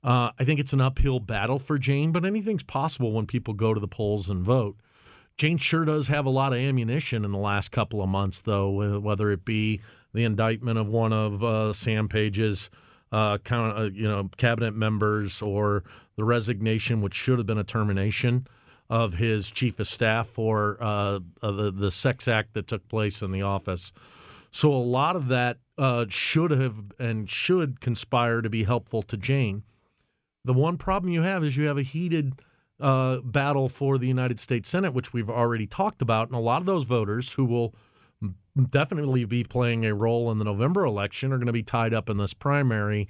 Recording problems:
high frequencies cut off; severe; nothing above 4 kHz

